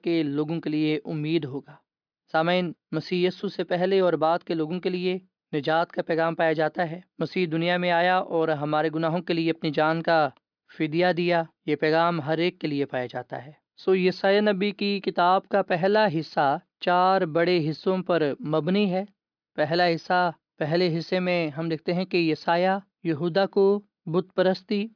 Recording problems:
high frequencies cut off; noticeable; nothing above 5.5 kHz

